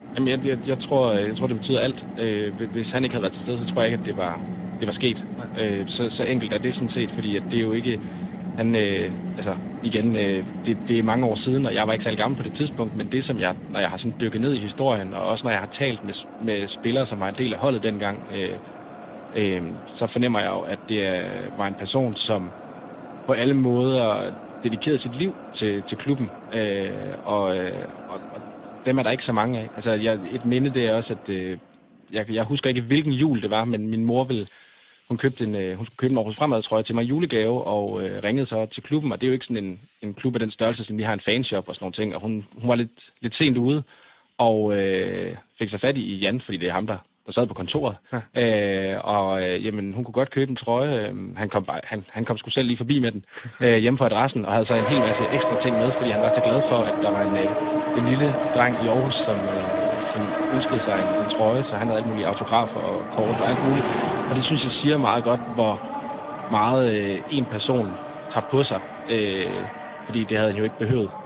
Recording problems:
phone-call audio; nothing above 3.5 kHz
traffic noise; loud; throughout; 6 dB below the speech

